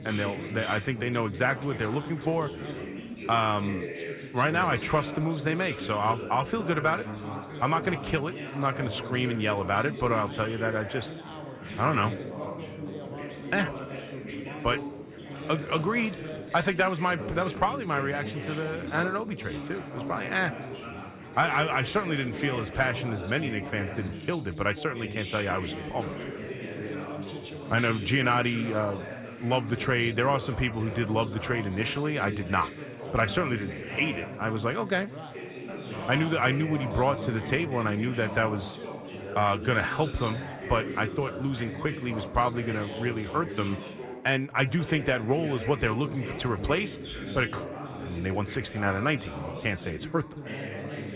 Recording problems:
high frequencies cut off; severe; nothing above 4 kHz
background chatter; loud; throughout; 4 voices, 9 dB below the speech

